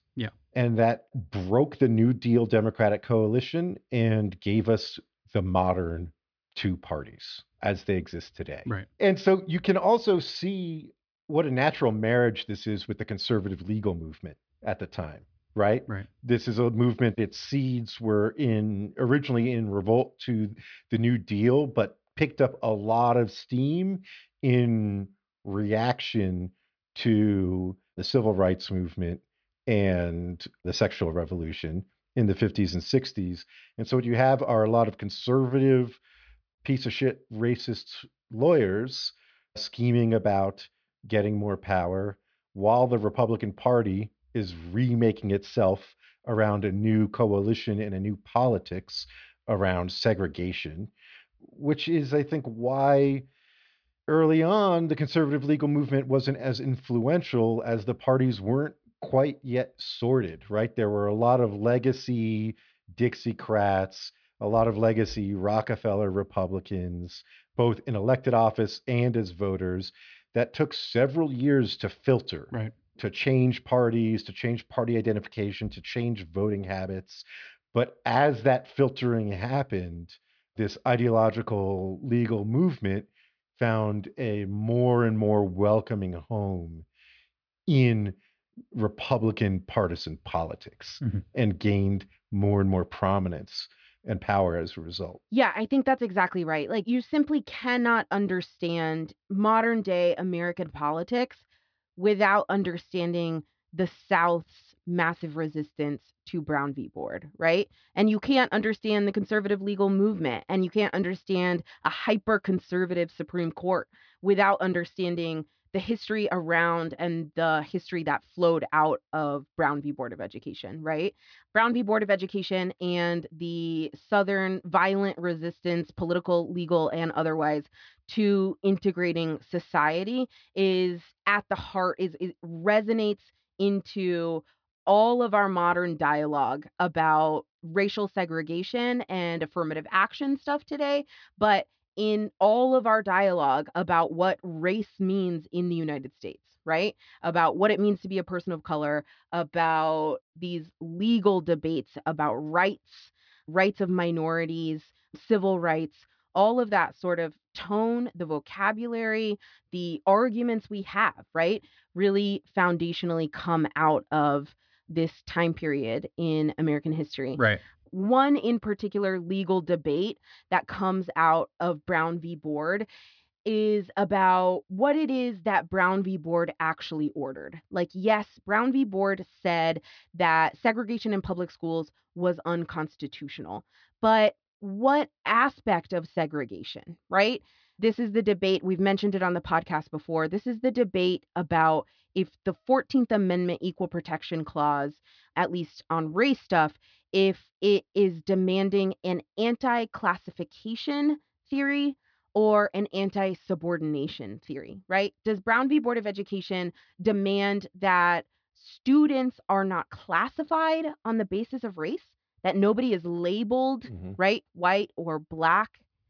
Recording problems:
high frequencies cut off; noticeable; nothing above 5.5 kHz

